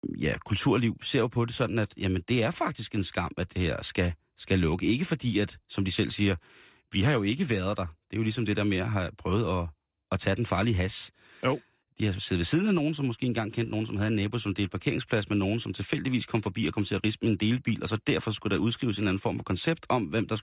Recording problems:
high frequencies cut off; severe; nothing above 4 kHz

